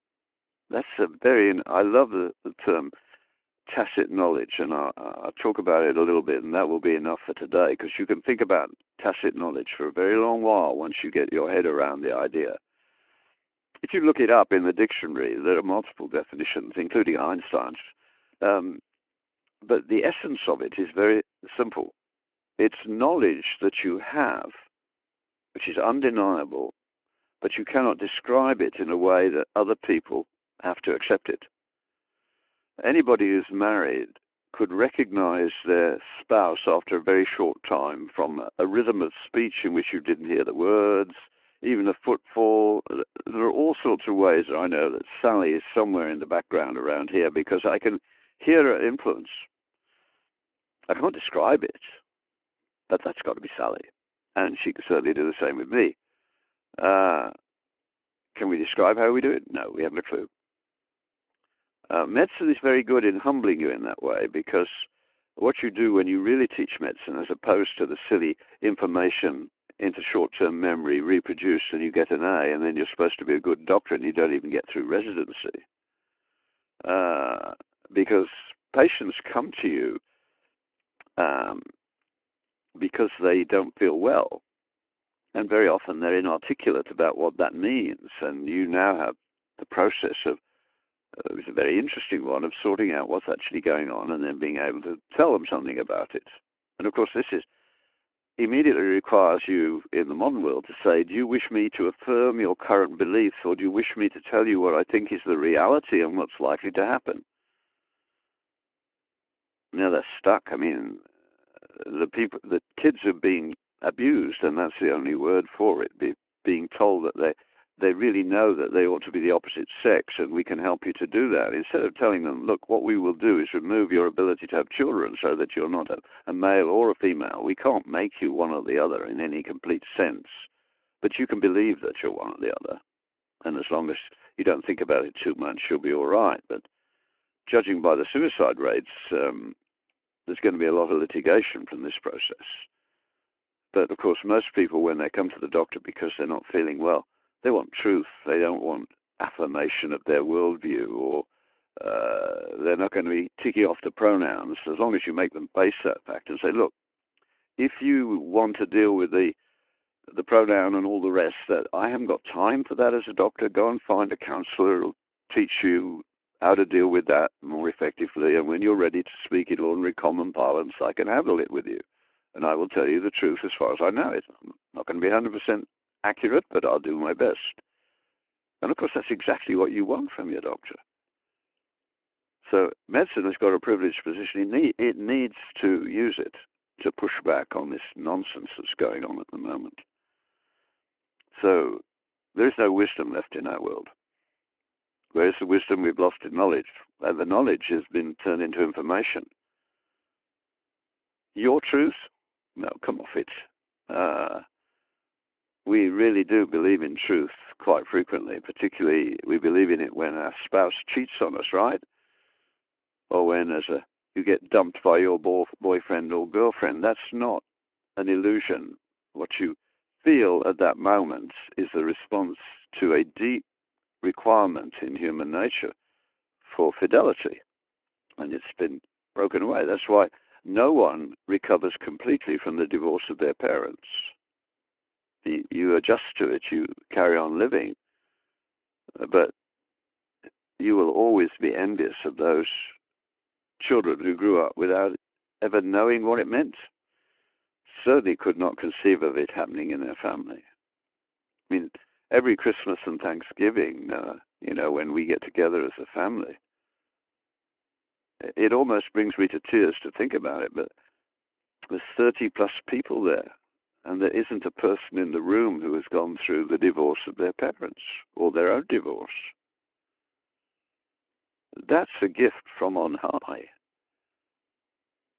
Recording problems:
phone-call audio

